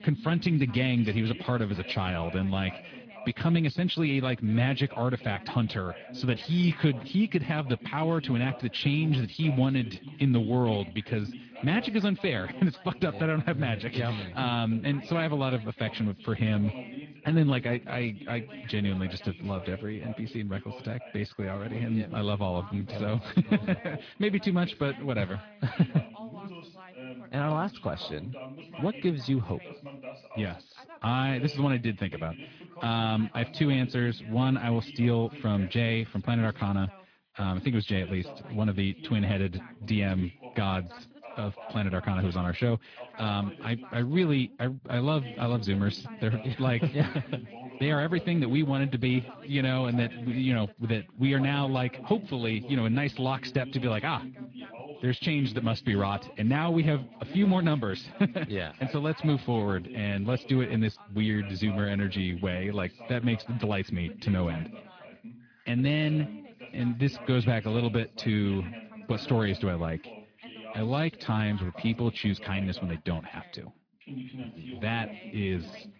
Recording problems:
high frequencies cut off; noticeable; nothing above 5 kHz
garbled, watery; slightly
background chatter; noticeable; throughout; 2 voices, 15 dB below the speech

